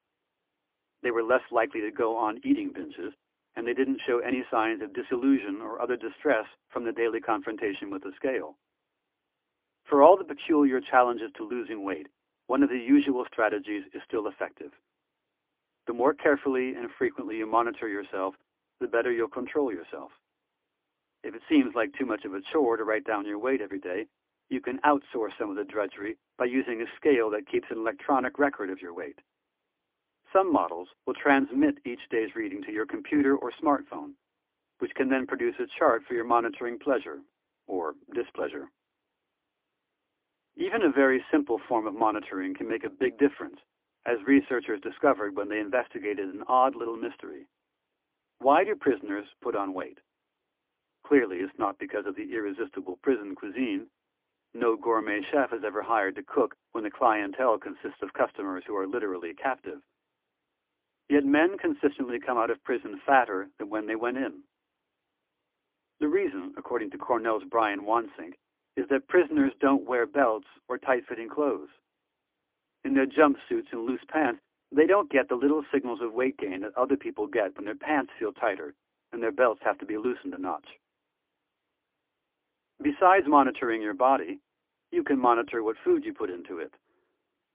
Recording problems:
phone-call audio; poor line; nothing above 3.5 kHz

